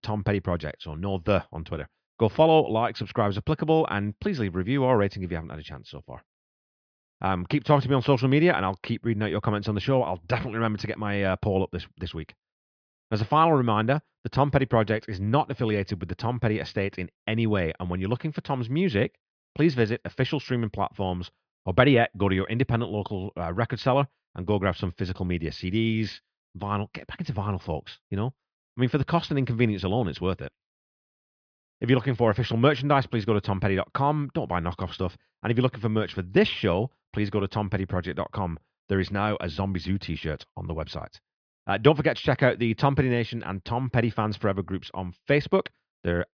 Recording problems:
high frequencies cut off; noticeable; nothing above 5.5 kHz

